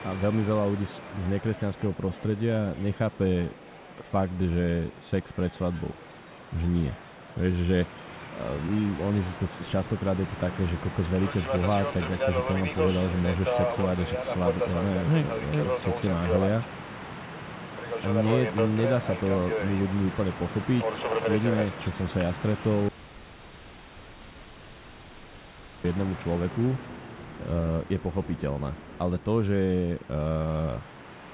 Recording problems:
high frequencies cut off; severe; nothing above 4 kHz
muffled; very slightly; fading above 3.5 kHz
train or aircraft noise; loud; throughout; 5 dB below the speech
audio cutting out; at 23 s for 3 s

